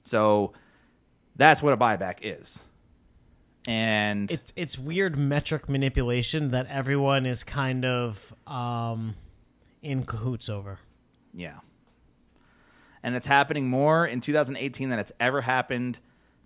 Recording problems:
high frequencies cut off; severe; nothing above 4 kHz

